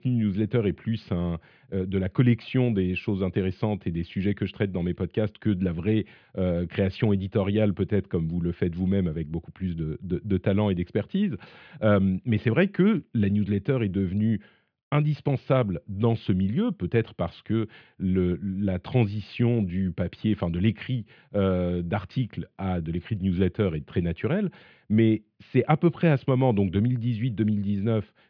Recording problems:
muffled; very; fading above 3 kHz
high frequencies cut off; noticeable; nothing above 5.5 kHz

